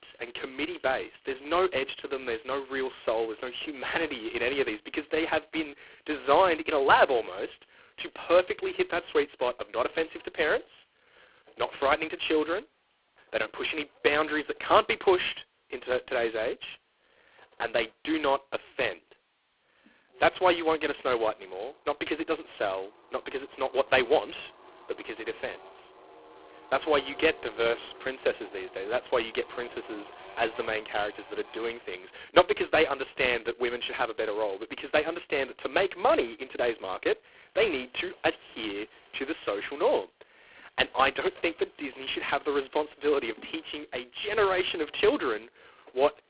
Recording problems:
phone-call audio; poor line; nothing above 4 kHz
traffic noise; faint; throughout; 25 dB below the speech

